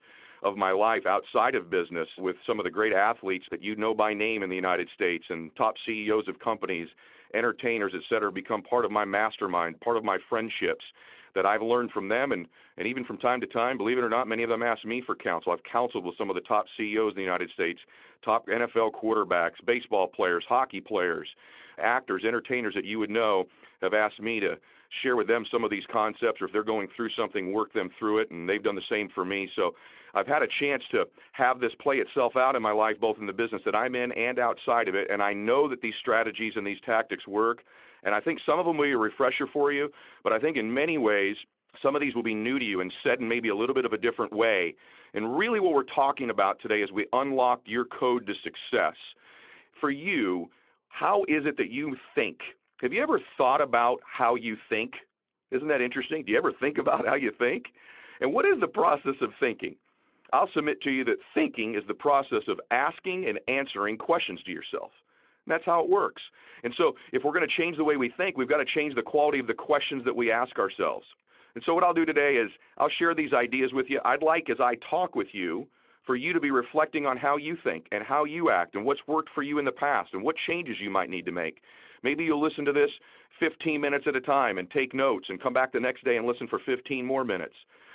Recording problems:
phone-call audio

